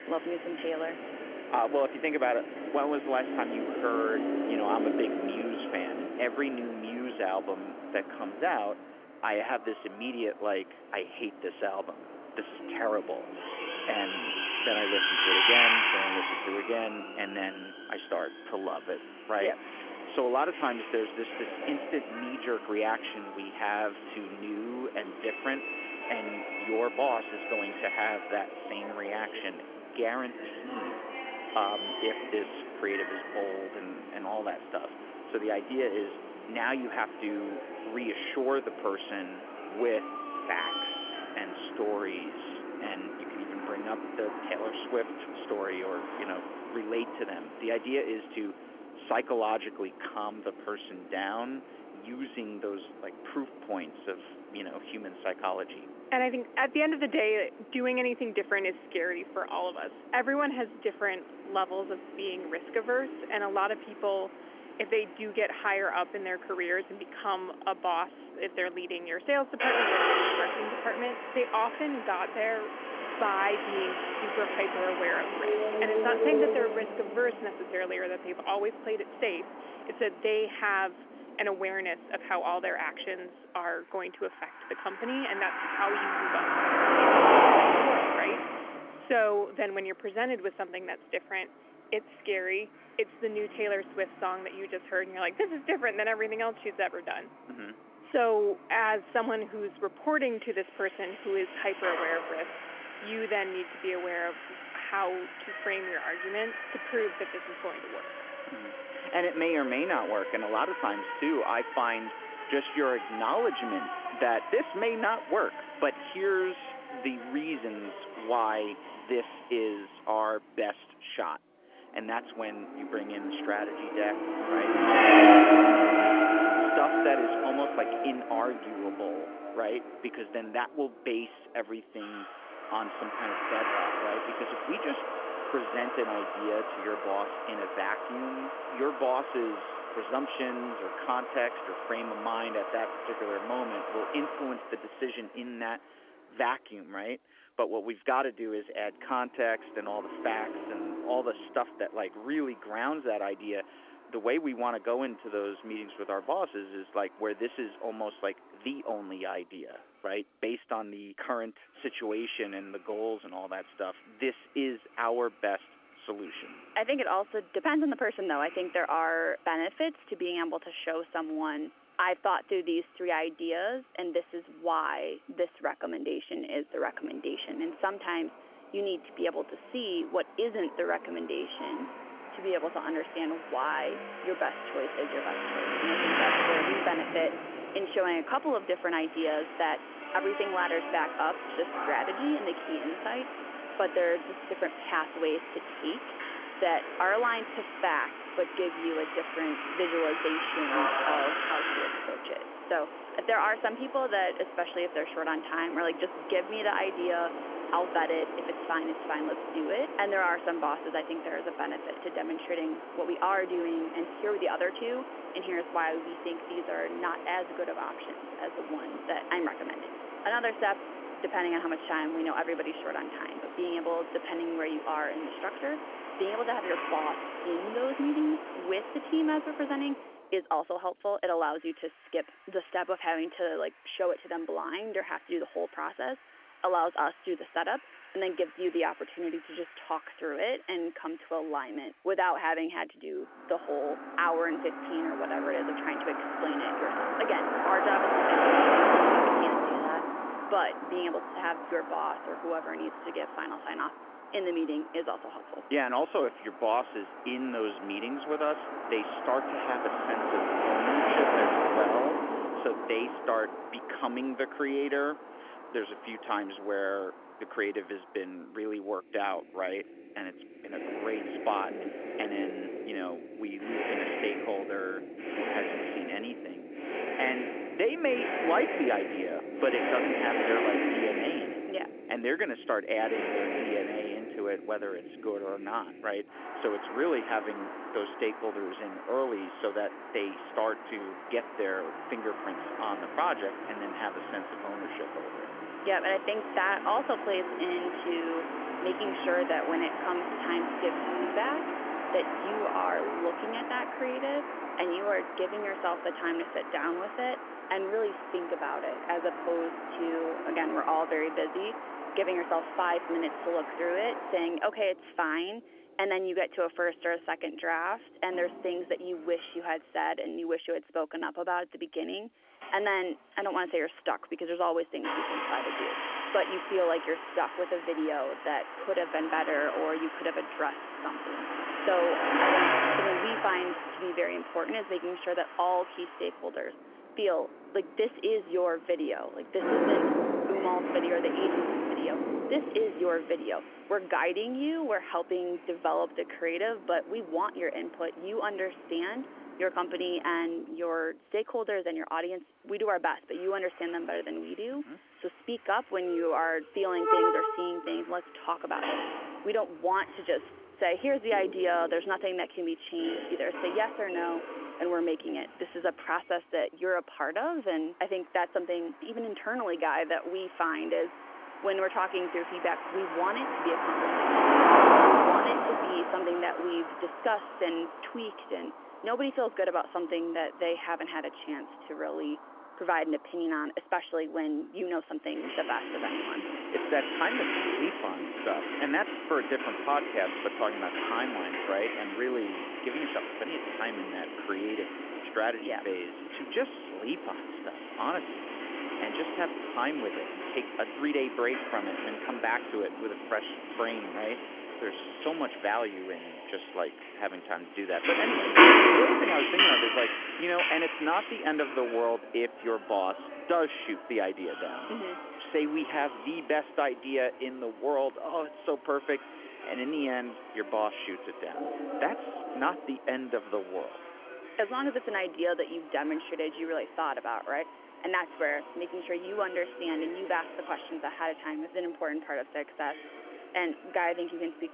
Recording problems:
phone-call audio; nothing above 3.5 kHz
traffic noise; very loud; throughout; 1 dB above the speech

